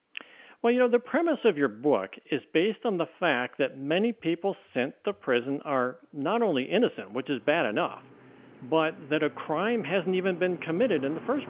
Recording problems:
phone-call audio; nothing above 3.5 kHz
traffic noise; faint; throughout; 20 dB below the speech

